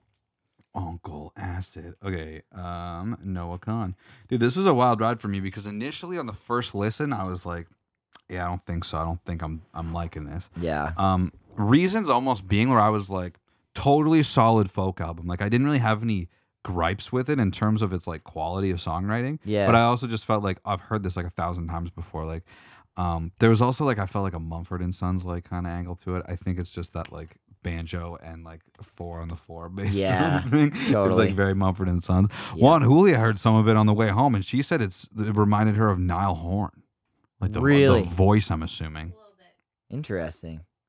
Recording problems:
high frequencies cut off; severe; nothing above 4 kHz

